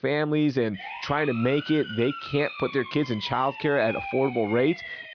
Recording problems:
high frequencies cut off; noticeable; nothing above 5.5 kHz
siren; noticeable; from 0.5 s on; peak 7 dB below the speech

